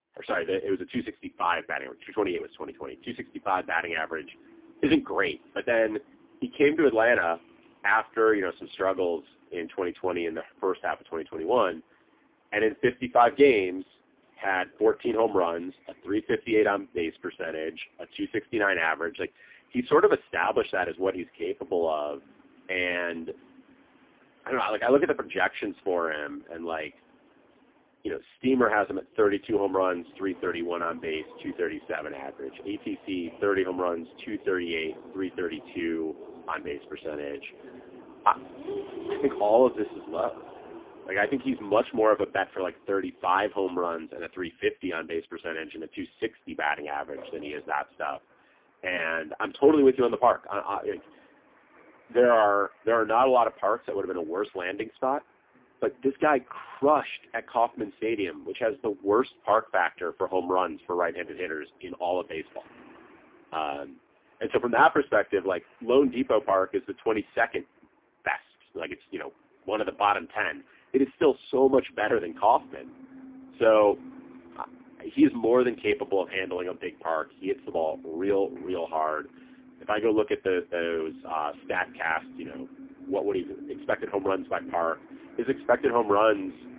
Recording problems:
phone-call audio; poor line; nothing above 3 kHz
traffic noise; faint; throughout; 20 dB below the speech

